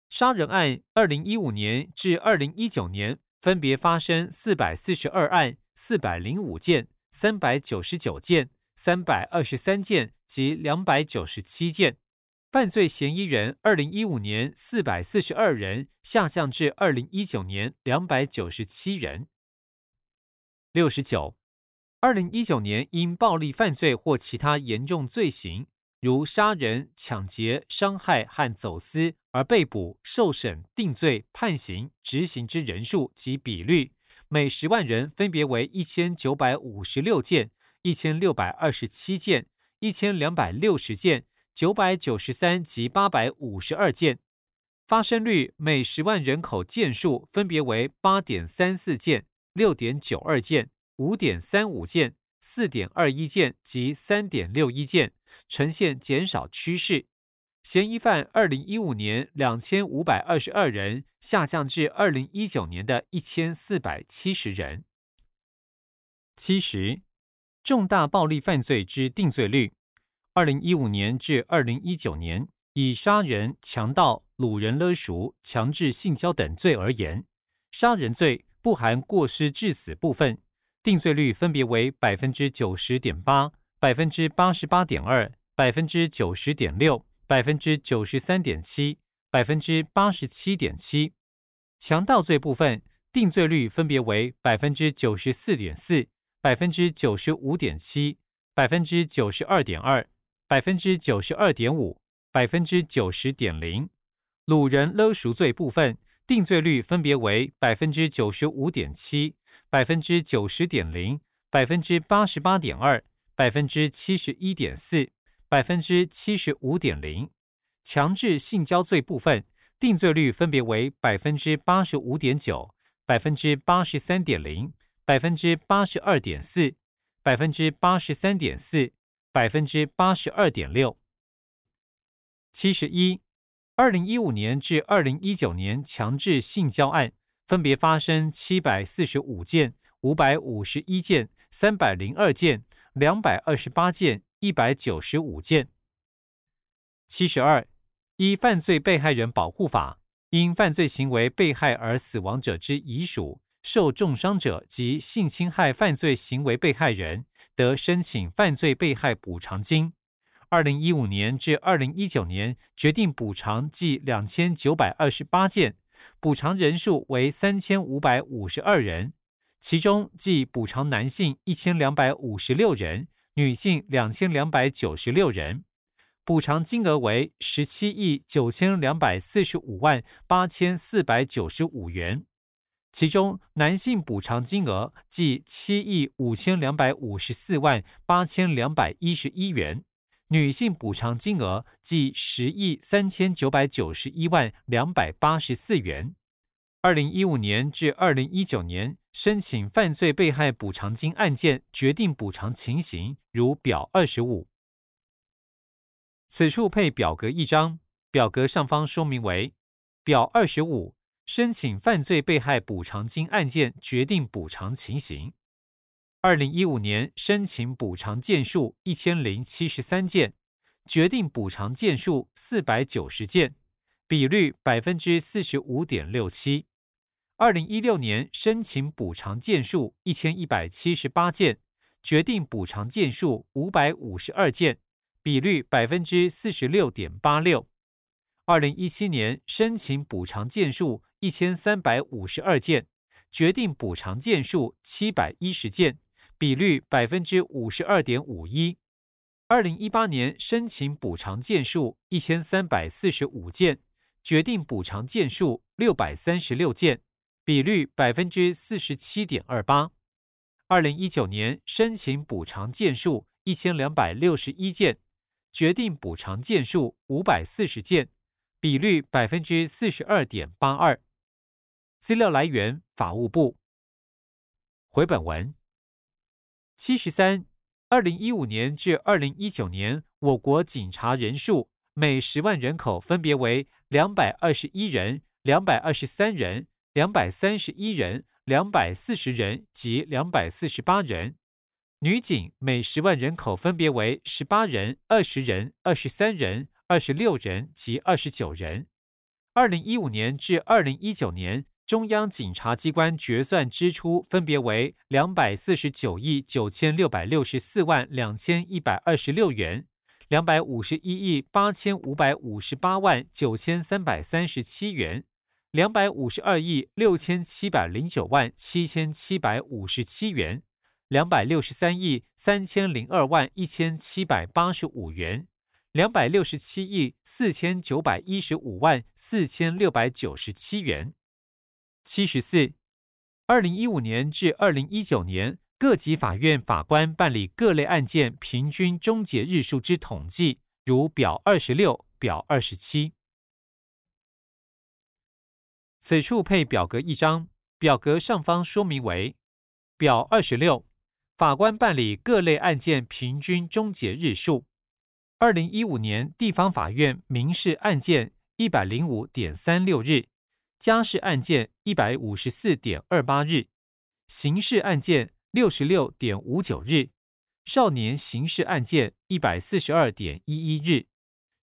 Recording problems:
high frequencies cut off; severe; nothing above 4 kHz

